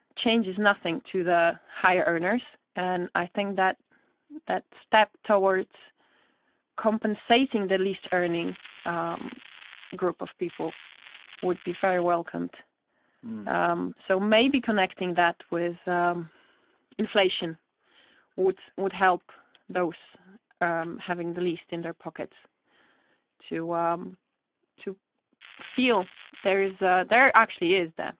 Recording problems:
phone-call audio
crackling; faint; from 8 to 10 s, from 10 to 12 s and from 25 to 27 s; 20 dB below the speech

